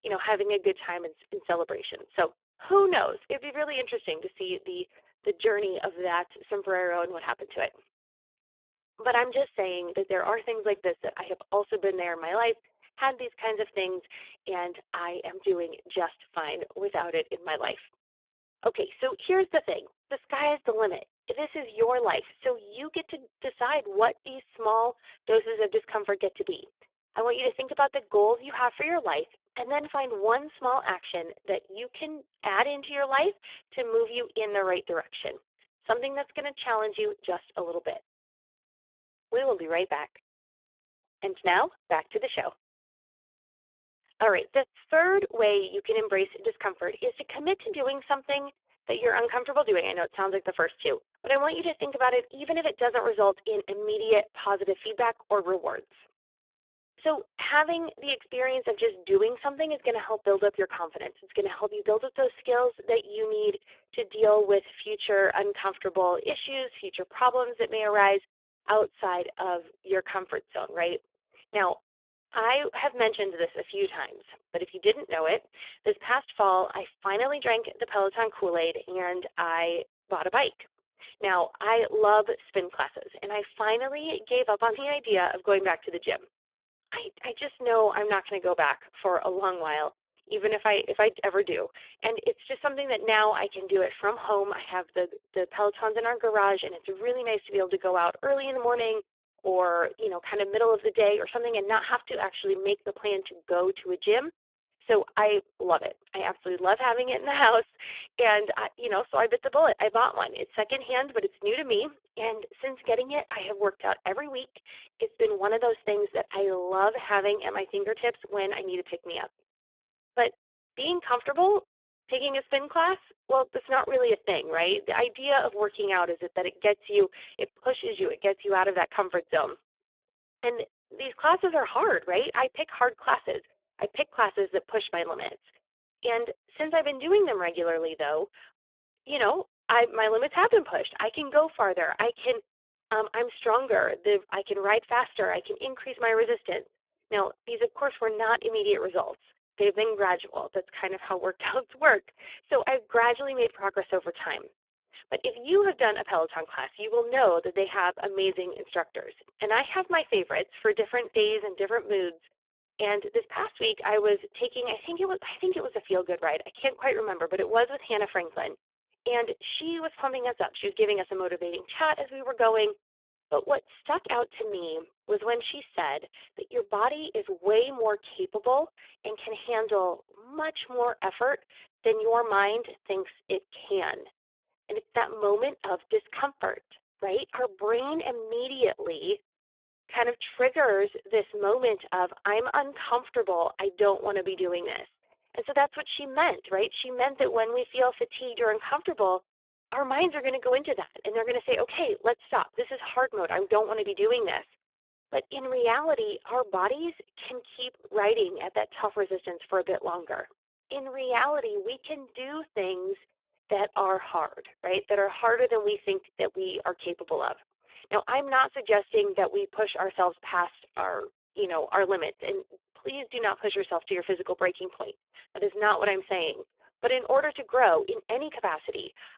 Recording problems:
phone-call audio; poor line

